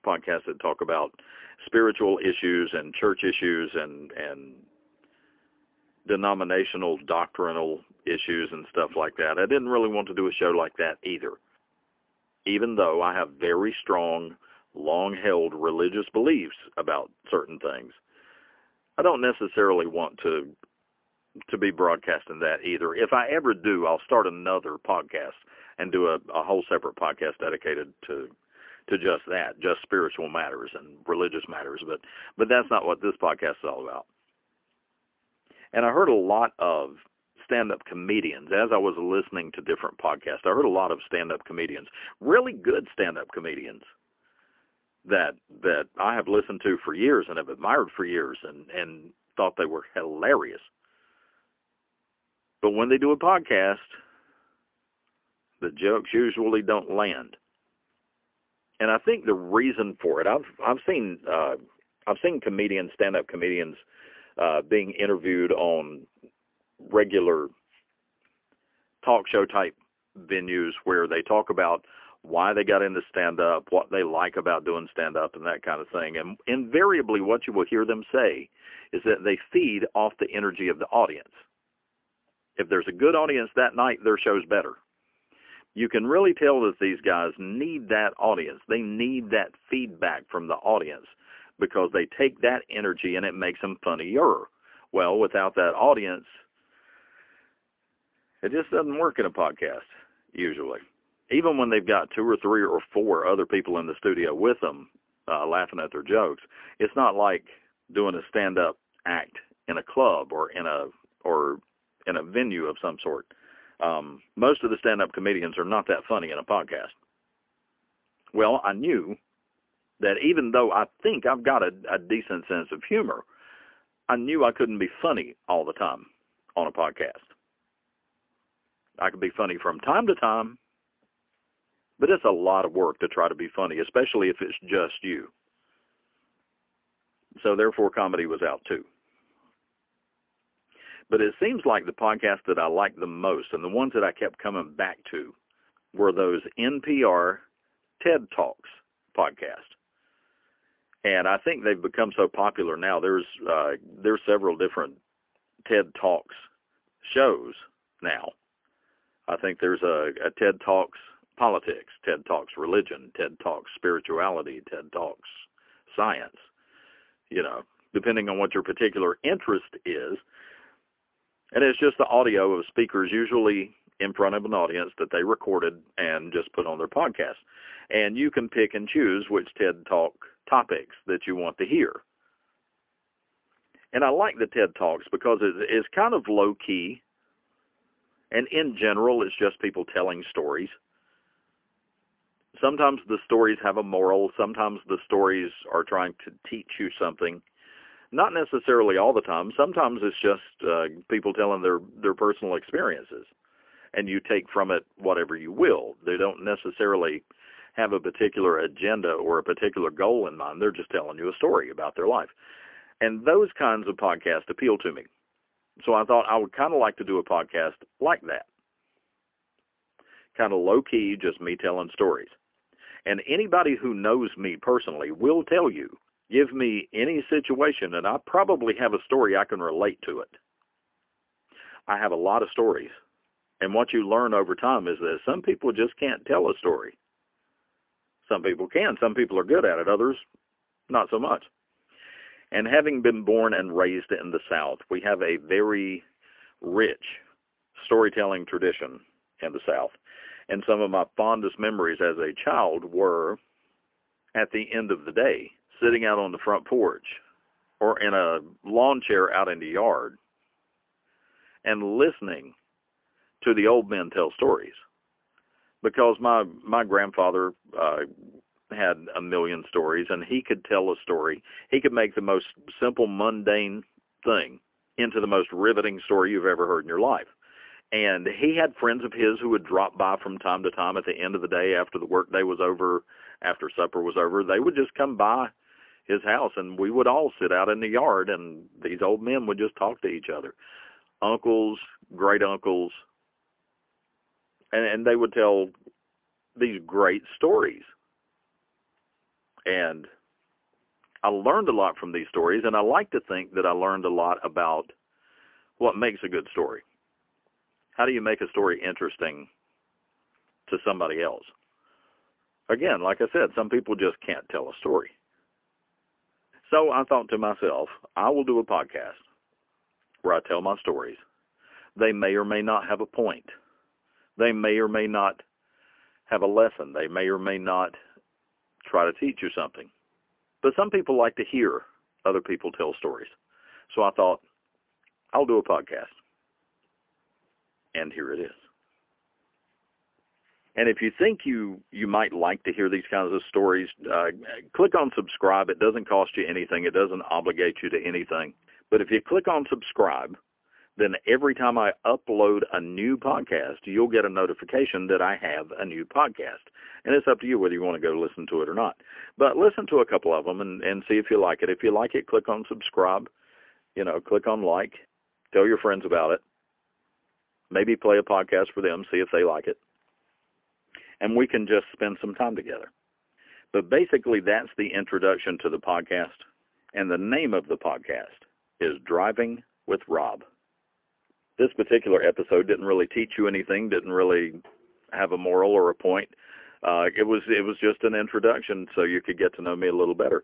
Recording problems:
phone-call audio; poor line; nothing above 3 kHz

